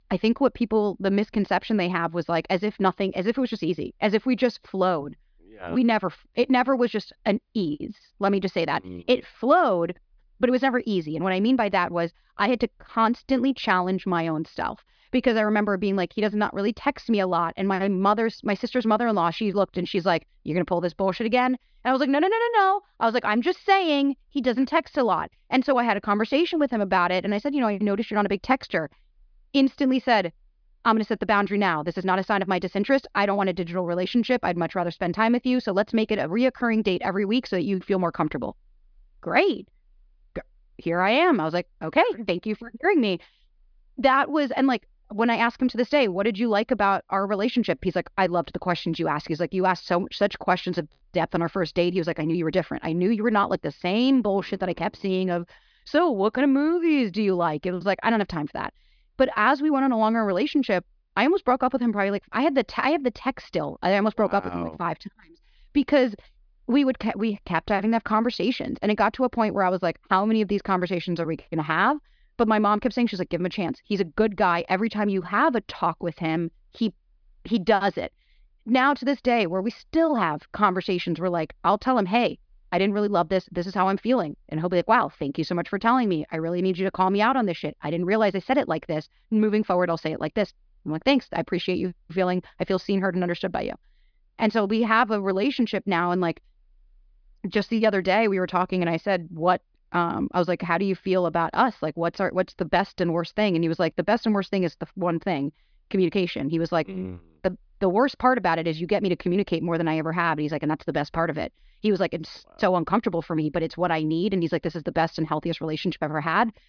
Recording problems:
high frequencies cut off; noticeable; nothing above 5.5 kHz

